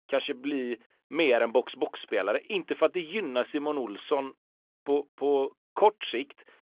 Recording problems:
phone-call audio; nothing above 3.5 kHz

